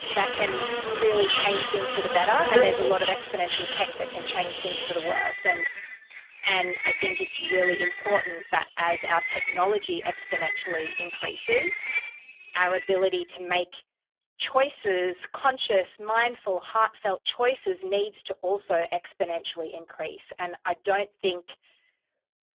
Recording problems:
phone-call audio; poor line; nothing above 3.5 kHz
animal sounds; loud; until 13 s; 2 dB below the speech

